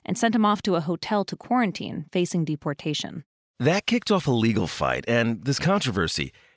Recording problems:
high frequencies cut off; noticeable; nothing above 8 kHz

